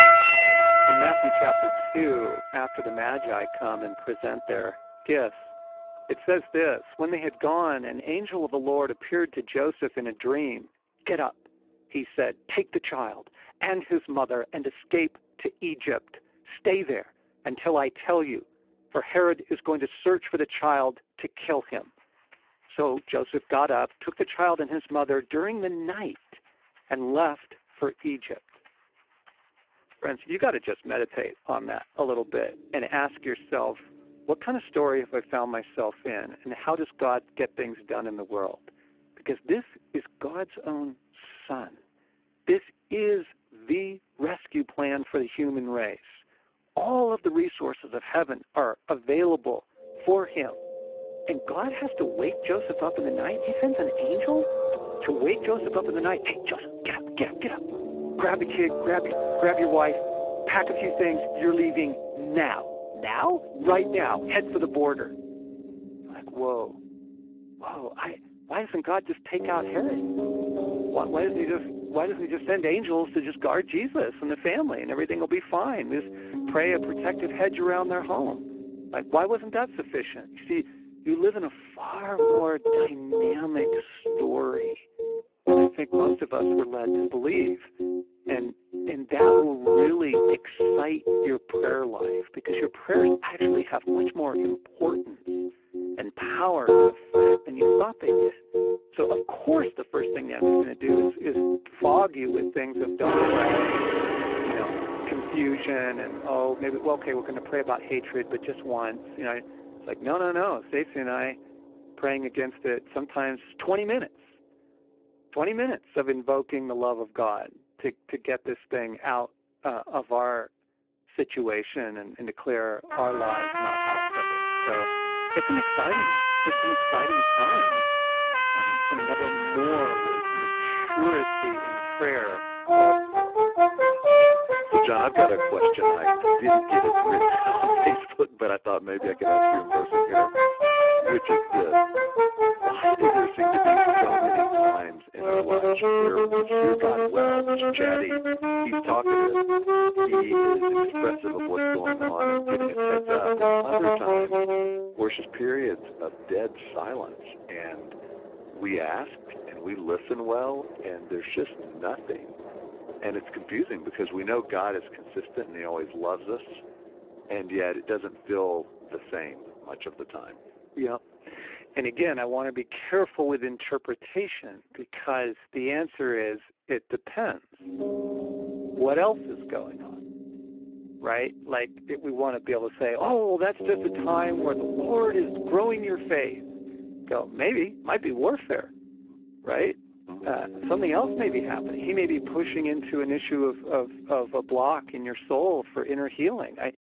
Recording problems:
phone-call audio; poor line
background music; very loud; throughout; 4 dB above the speech

